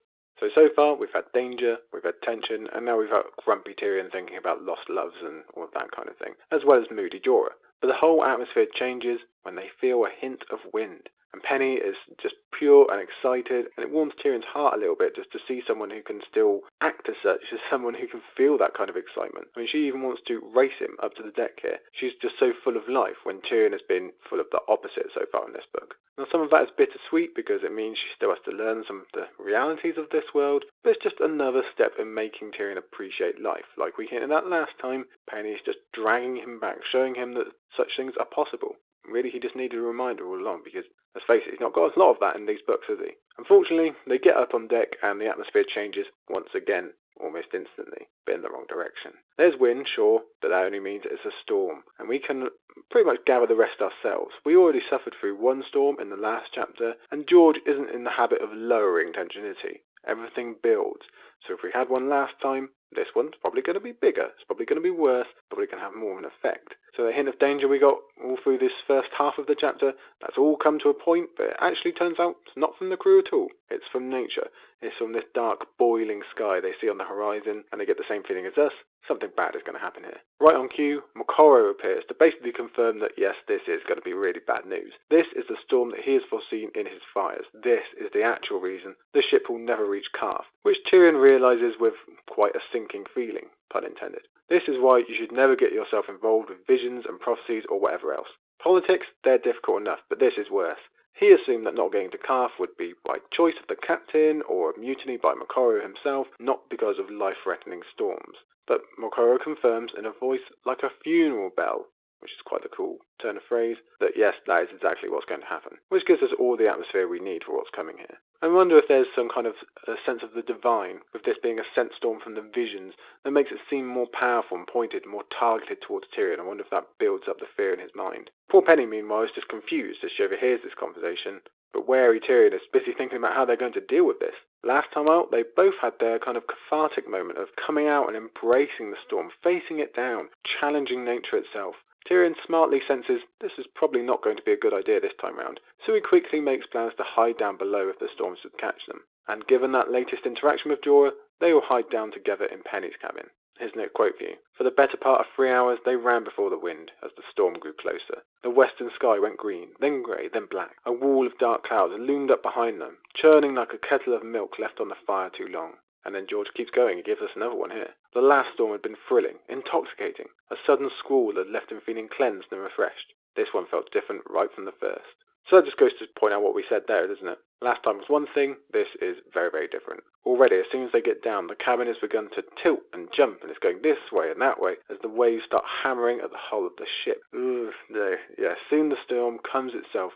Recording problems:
phone-call audio

